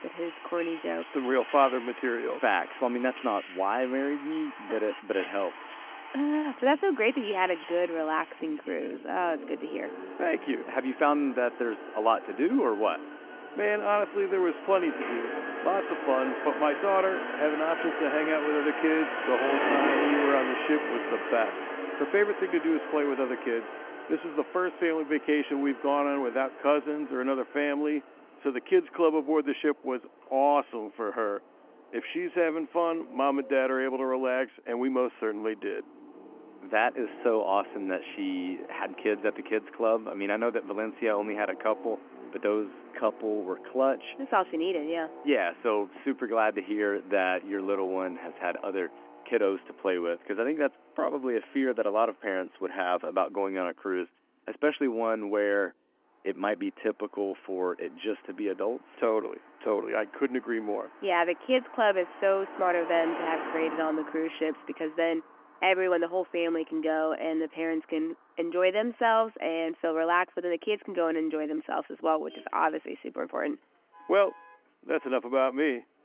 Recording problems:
phone-call audio
traffic noise; loud; throughout; 8 dB below the speech

